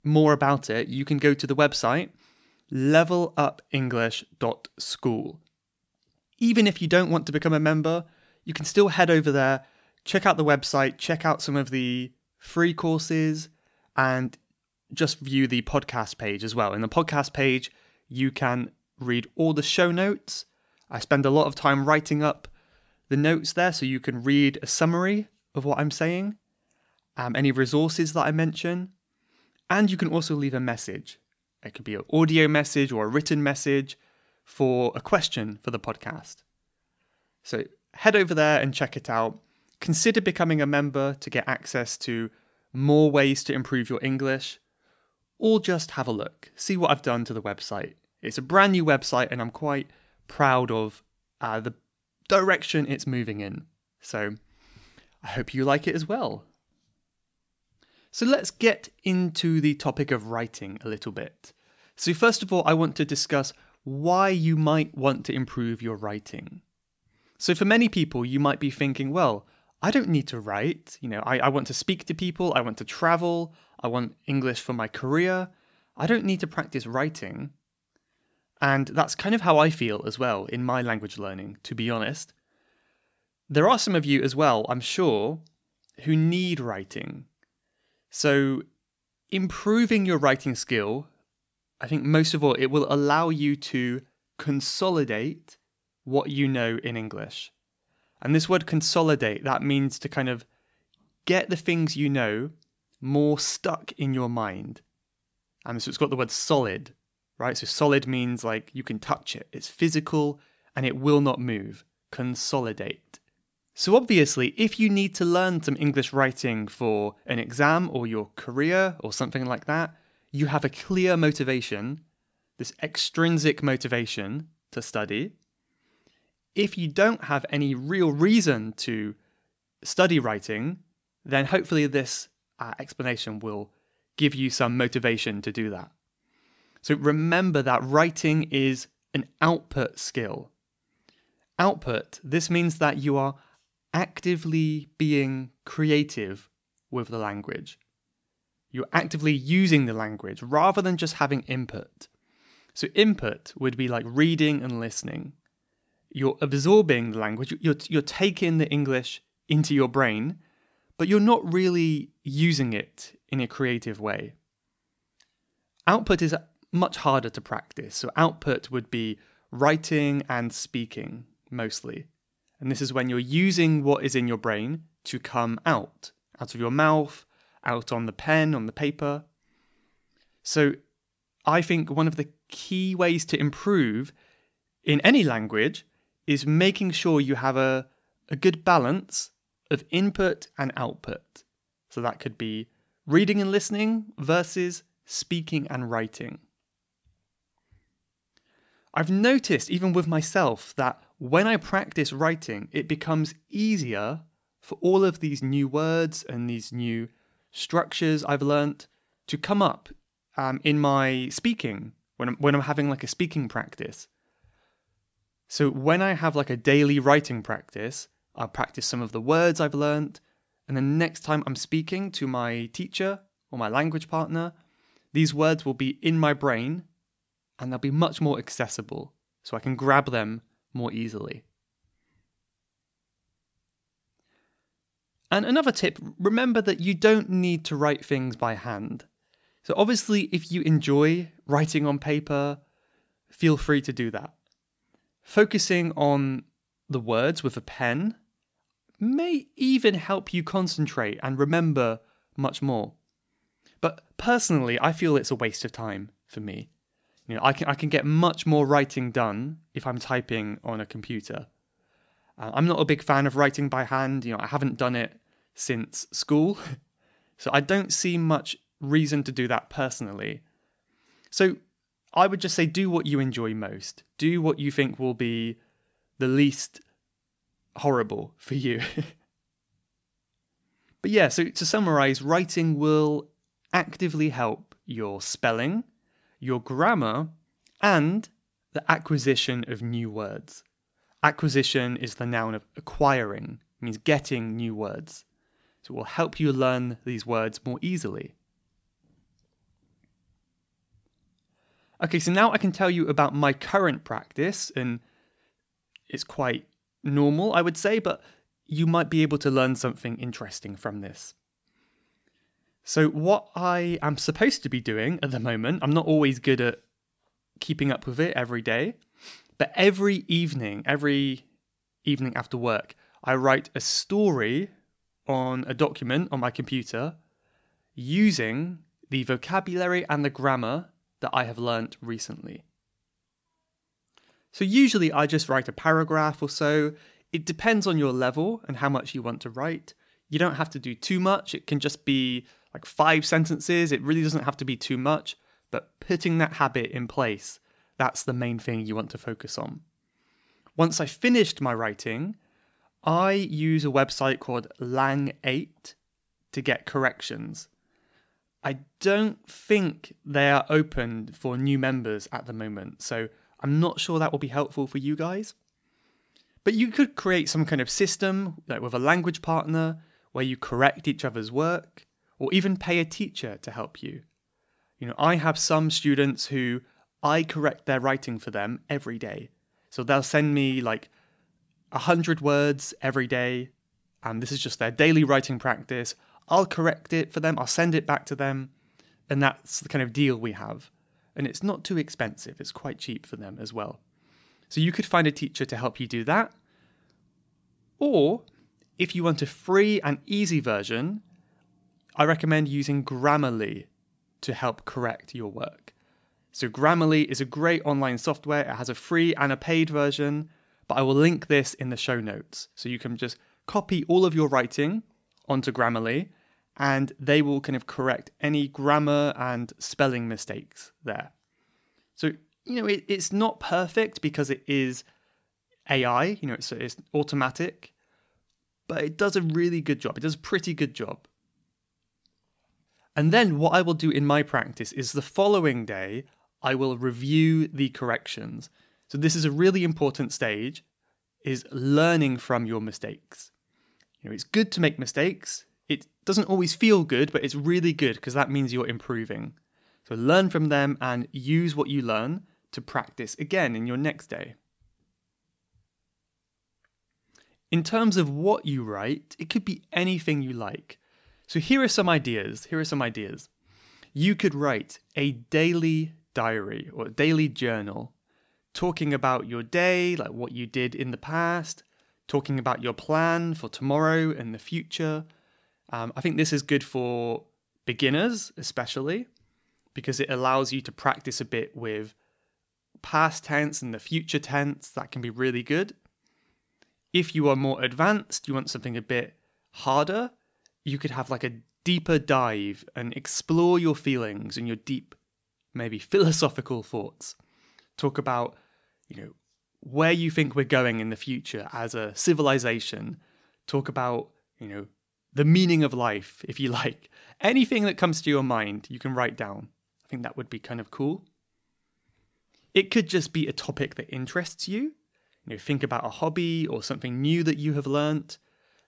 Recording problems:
high frequencies cut off; noticeable; nothing above 8 kHz

